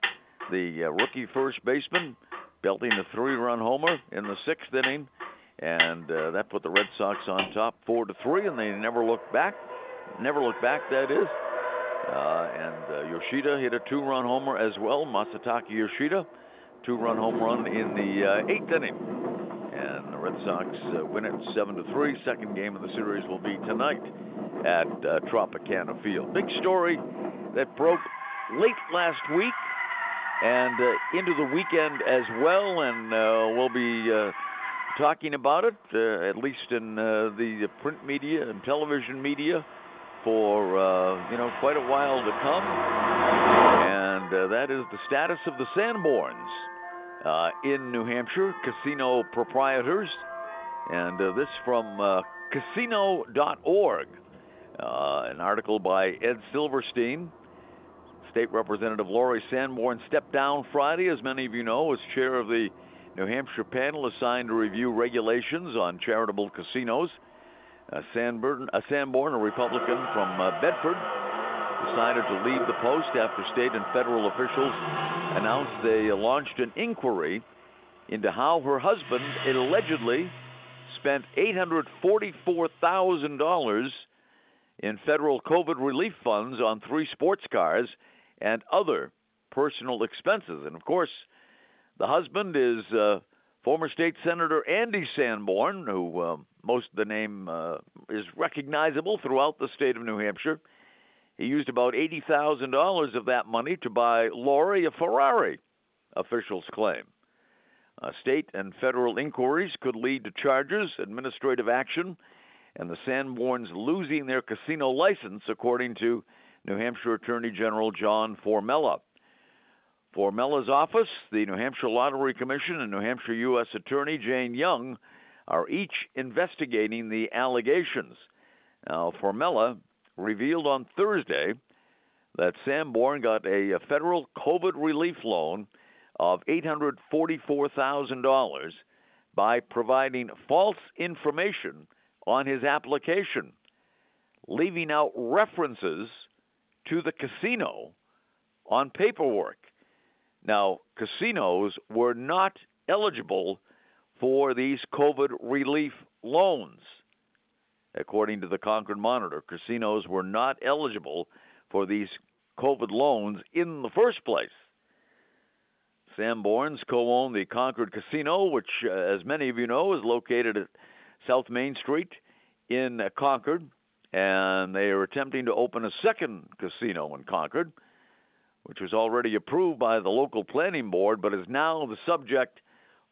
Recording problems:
phone-call audio
traffic noise; loud; until 1:24; 5 dB below the speech

